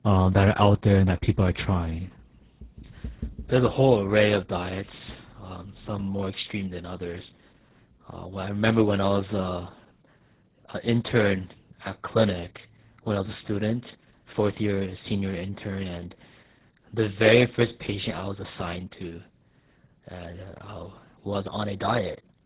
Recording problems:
garbled, watery; badly
high frequencies cut off; severe; nothing above 4 kHz

